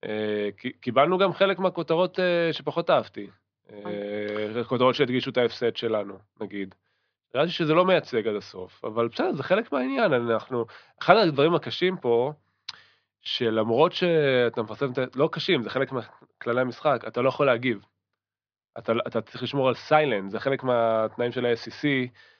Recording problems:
high frequencies cut off; noticeable; nothing above 5.5 kHz

